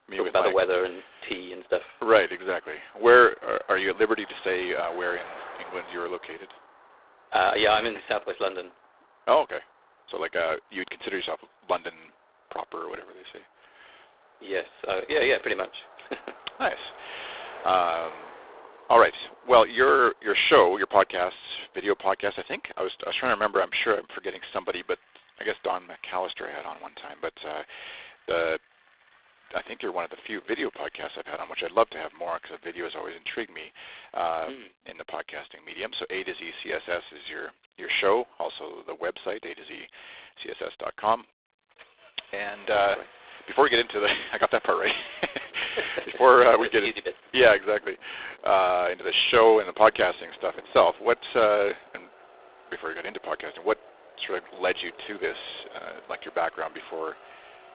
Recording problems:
phone-call audio; poor line; nothing above 3.5 kHz
traffic noise; faint; throughout; 25 dB below the speech

